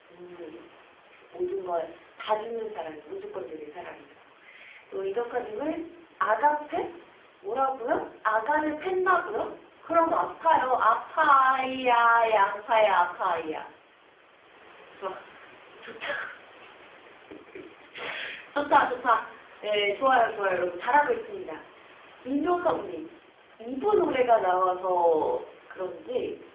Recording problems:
phone-call audio; poor line; nothing above 3.5 kHz
off-mic speech; far
room echo; slight; dies away in 0.5 s
hiss; faint; throughout; 25 dB below the speech

